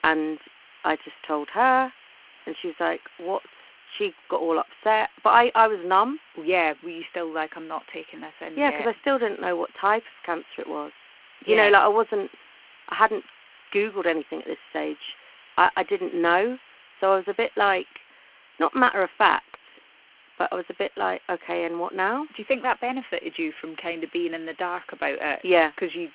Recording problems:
phone-call audio
hiss; faint; throughout; 25 dB below the speech

